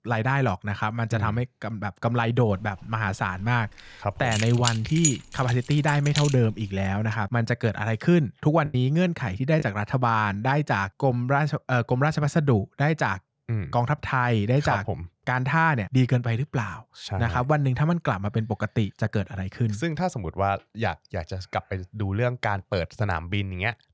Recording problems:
high frequencies cut off; noticeable; nothing above 8 kHz
choppy; occasionally; under 1% of the speech affected
jangling keys; loud; from 4.5 to 6.5 s; peak level with the speech

